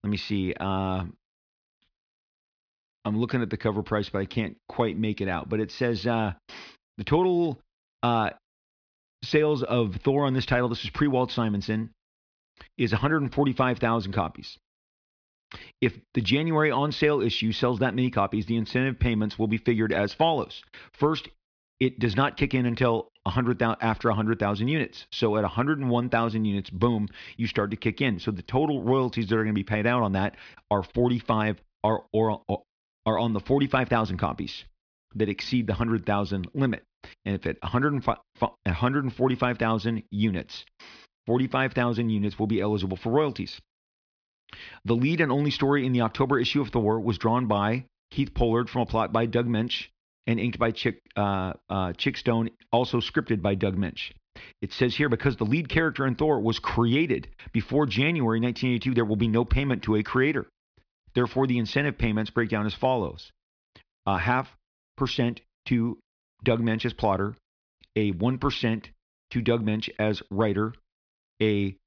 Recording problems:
high frequencies cut off; noticeable; nothing above 5.5 kHz

